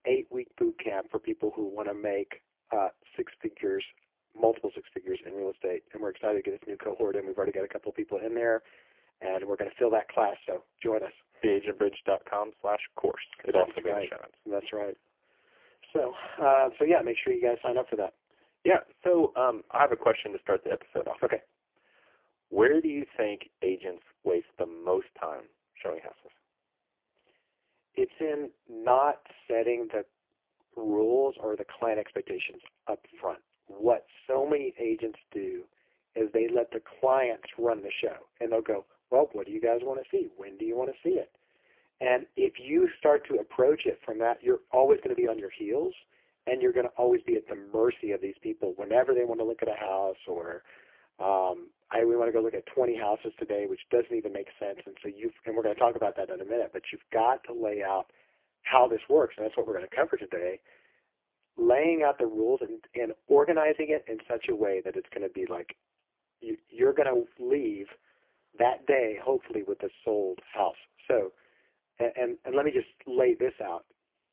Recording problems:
phone-call audio; poor line; nothing above 3 kHz

